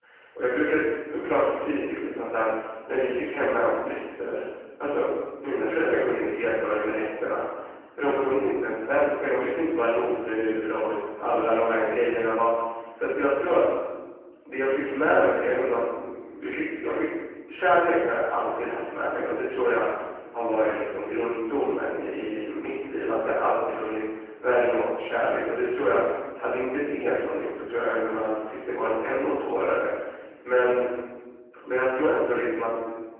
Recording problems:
room echo; strong; dies away in 1.2 s
off-mic speech; far
phone-call audio

